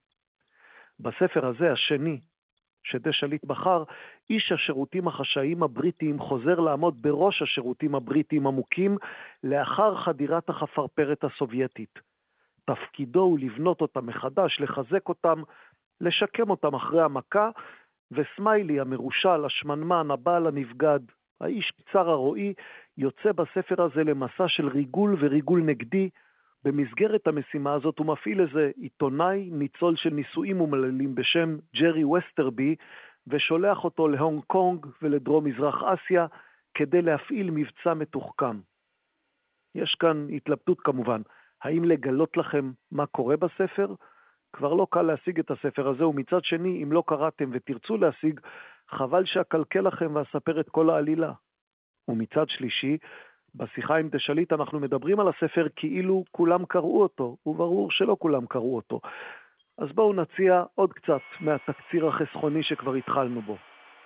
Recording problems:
phone-call audio; nothing above 3.5 kHz
machinery noise; faint; throughout; 25 dB below the speech

